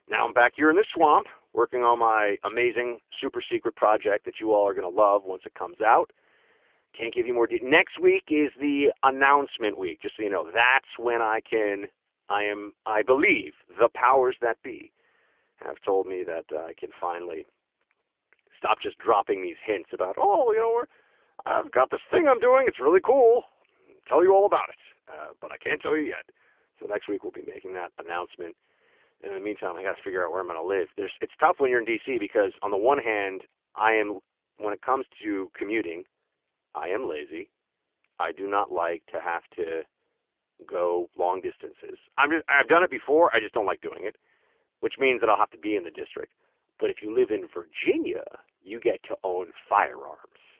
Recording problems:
phone-call audio; poor line; nothing above 3 kHz

